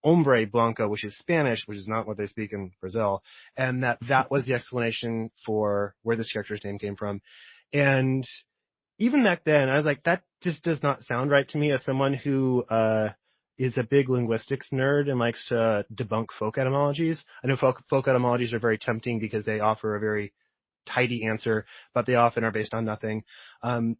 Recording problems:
high frequencies cut off; severe; nothing above 4 kHz
garbled, watery; slightly

